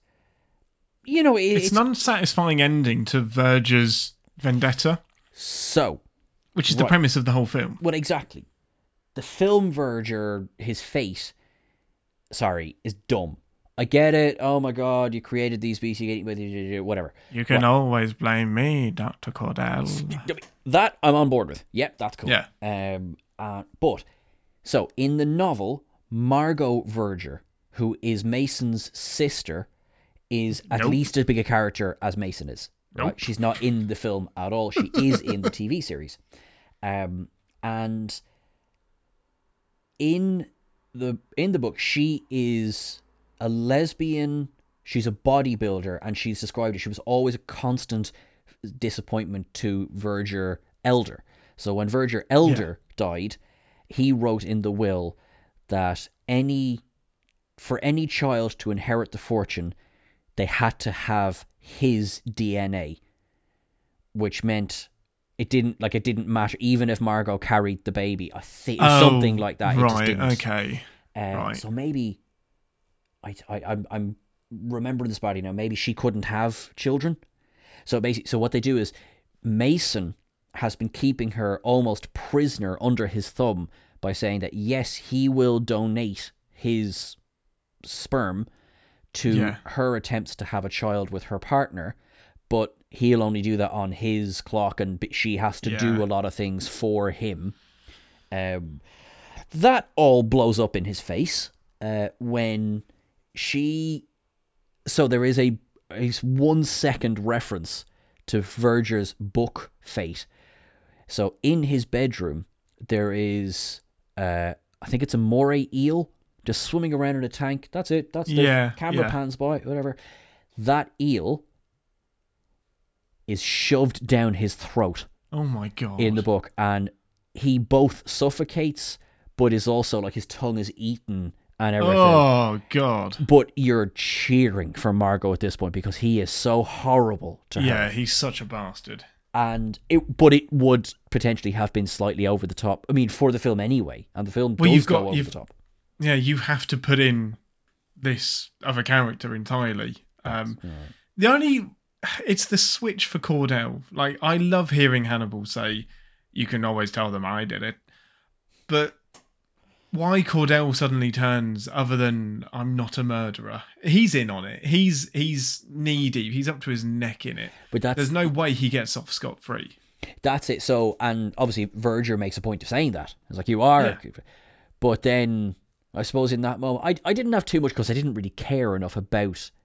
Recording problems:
high frequencies cut off; noticeable; nothing above 8 kHz

